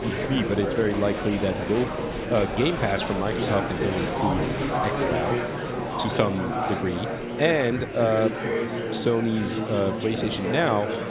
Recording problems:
high frequencies cut off; severe; nothing above 4 kHz
murmuring crowd; loud; throughout; 2 dB below the speech

